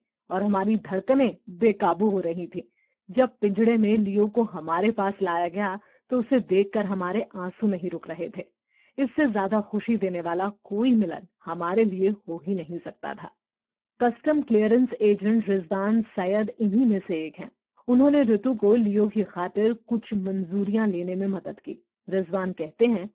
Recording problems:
phone-call audio; poor line

